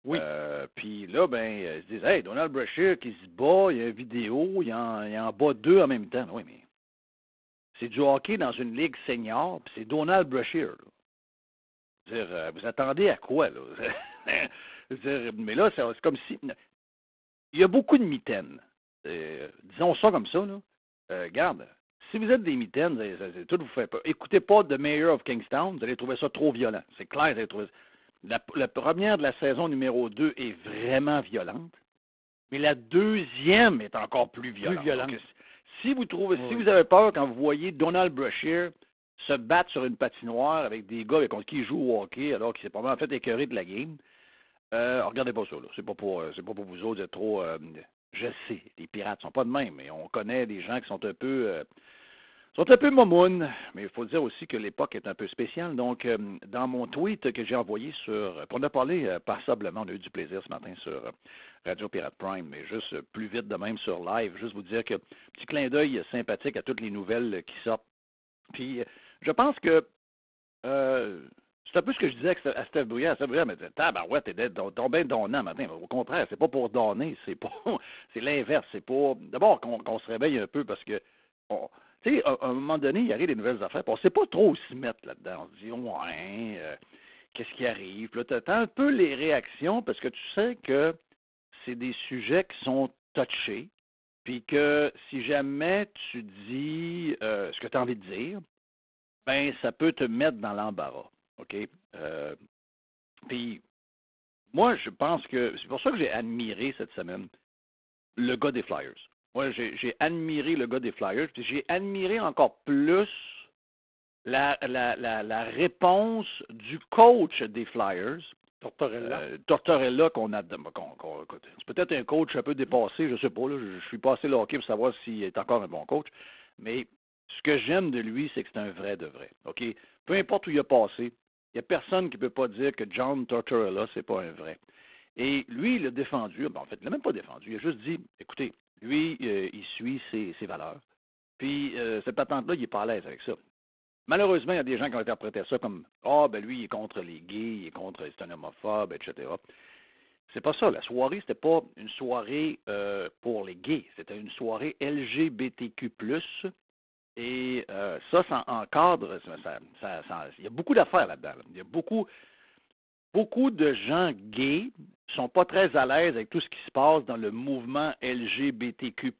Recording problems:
phone-call audio; poor line; nothing above 3.5 kHz

